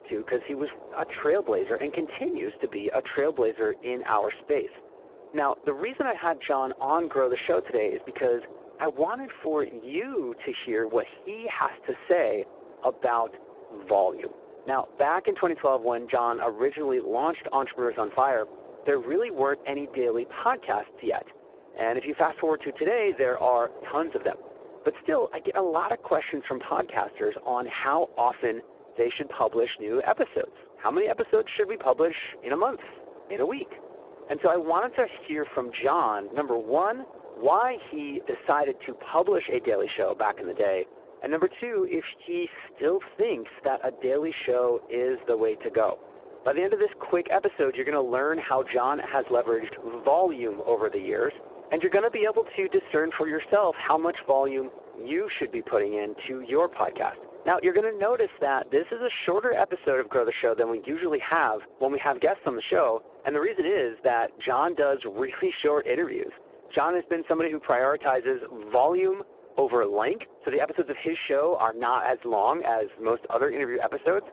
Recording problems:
phone-call audio; poor line
wind noise on the microphone; occasional gusts; 20 dB below the speech

